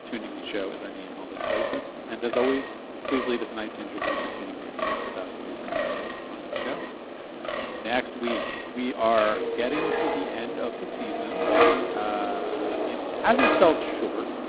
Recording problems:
phone-call audio; poor line; nothing above 4 kHz
wind in the background; very loud; throughout; as loud as the speech

